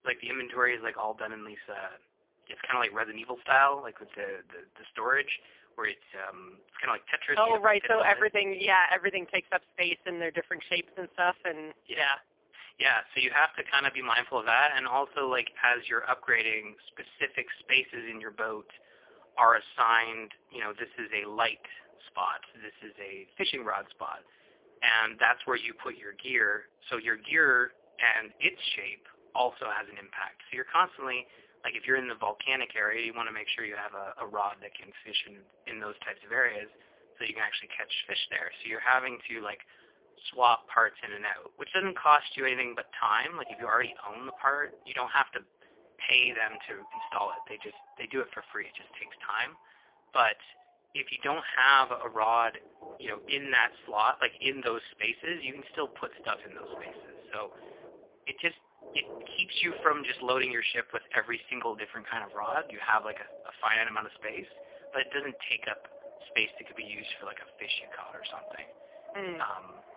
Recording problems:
phone-call audio; poor line; nothing above 3.5 kHz
wind in the background; faint; throughout; 25 dB below the speech

